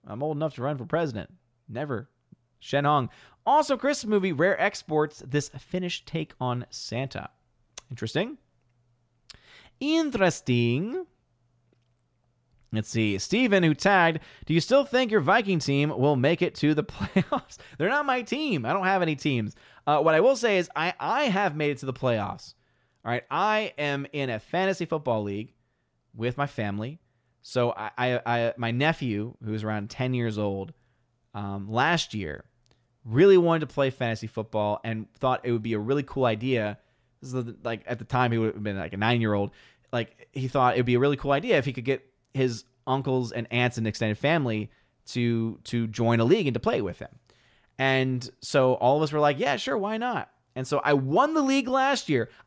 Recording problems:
high frequencies cut off; noticeable; nothing above 8 kHz

